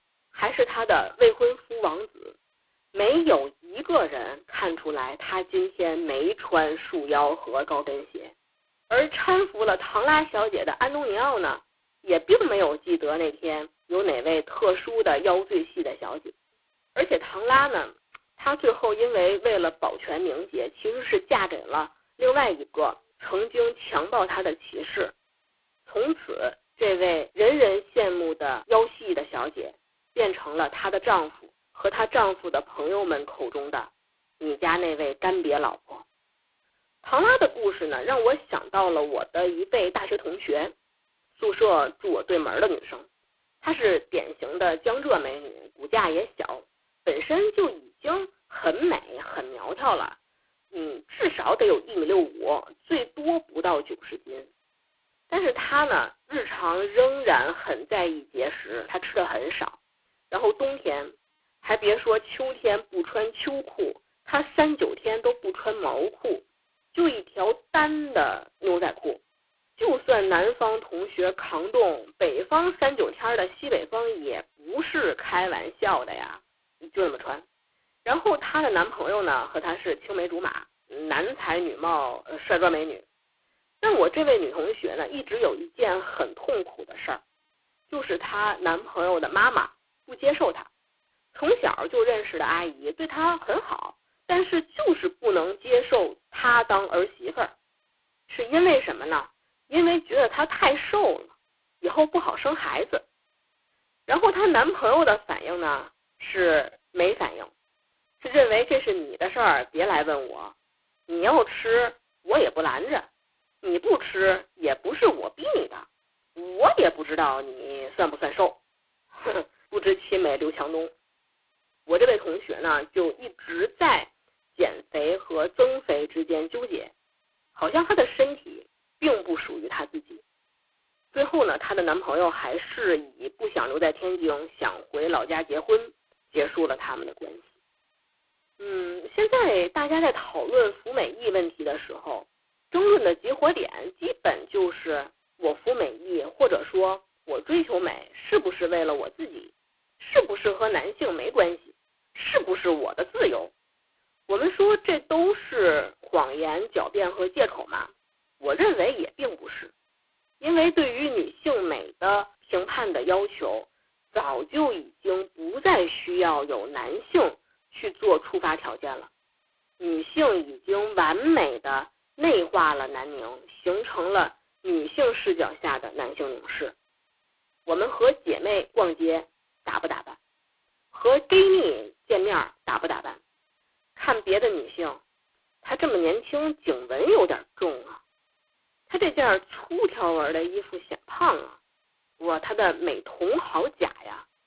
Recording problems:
phone-call audio; poor line; nothing above 4 kHz

